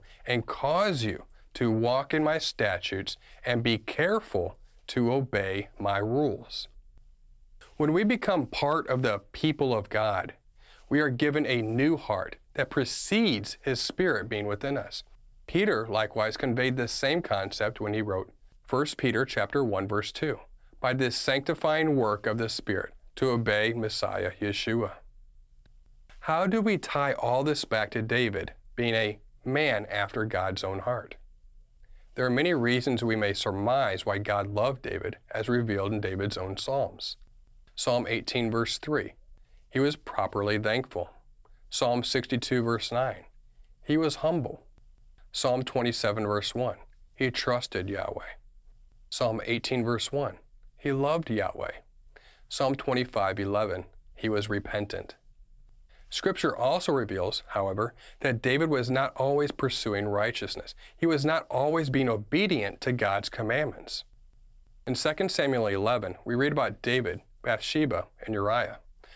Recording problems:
high frequencies cut off; noticeable; nothing above 8 kHz

